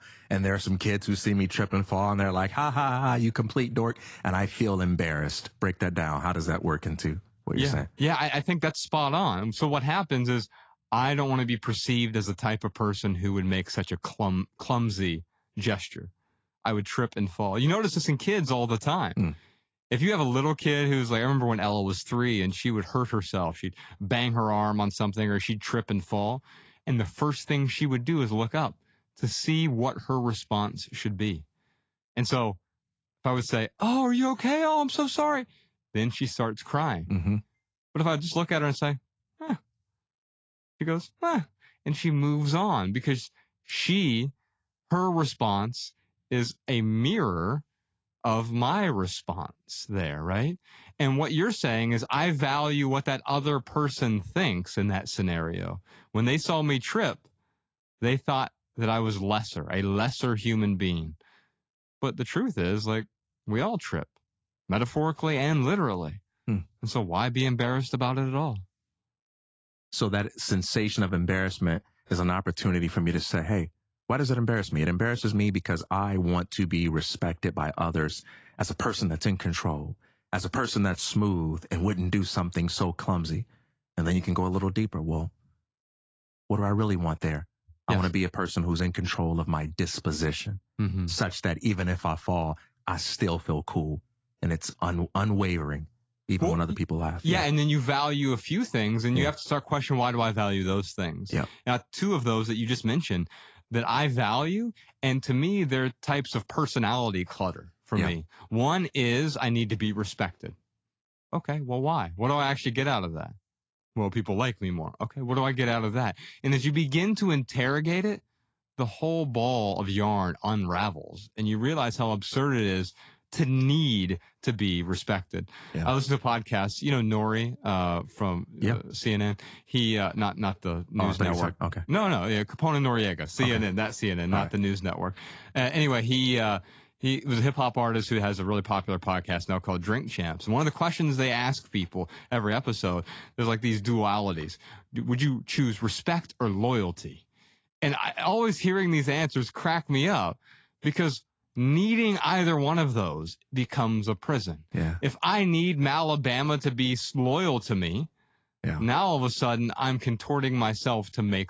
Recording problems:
high frequencies cut off; noticeable; nothing above 7.5 kHz
garbled, watery; slightly

